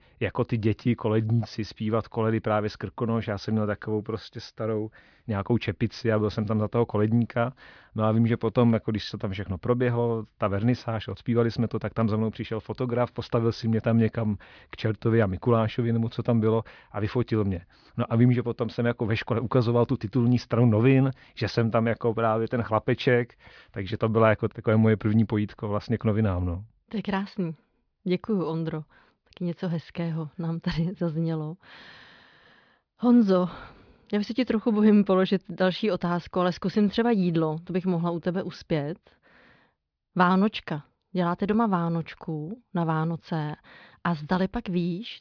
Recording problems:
high frequencies cut off; noticeable; nothing above 5.5 kHz

